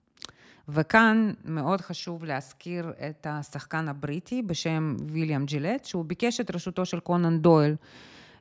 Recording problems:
high frequencies cut off; noticeable; nothing above 8 kHz

